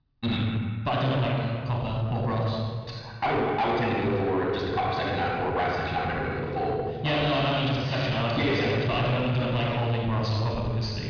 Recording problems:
distortion; heavy; 7 dB below the speech
wrong speed, natural pitch; too fast; 1.5 times normal speed
room echo; noticeable; dies away in 1.5 s
high frequencies cut off; noticeable; nothing above 5.5 kHz
off-mic speech; somewhat distant

